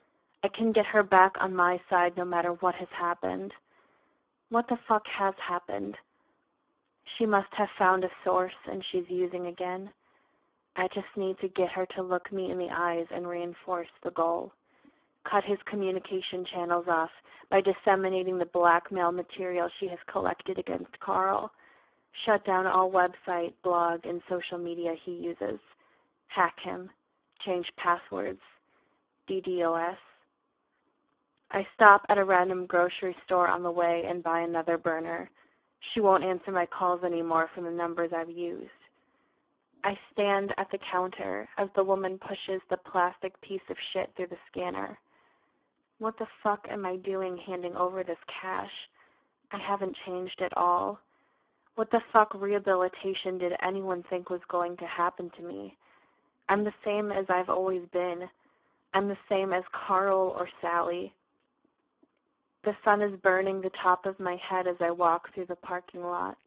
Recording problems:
phone-call audio; poor line

